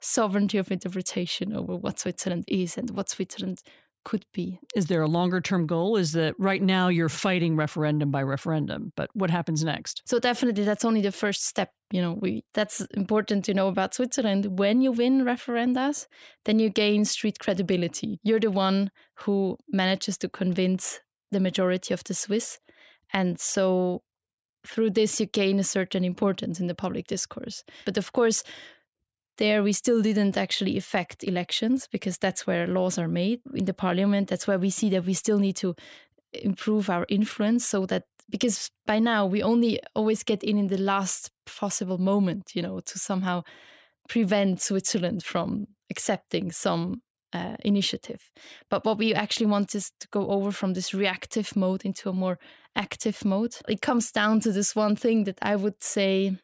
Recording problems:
high frequencies cut off; noticeable; nothing above 8 kHz

